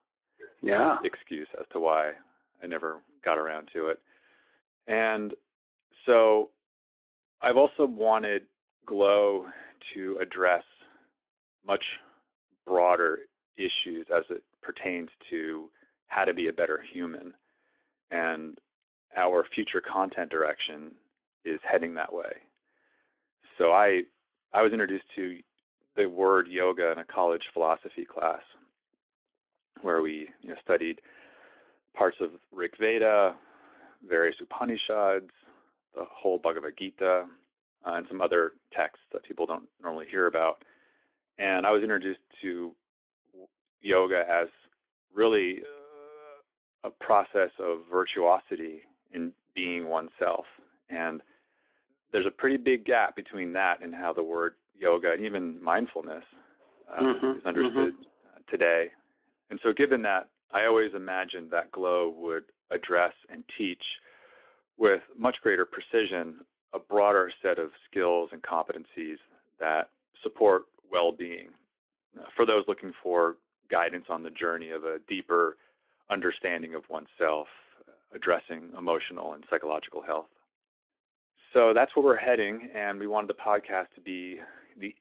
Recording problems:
phone-call audio

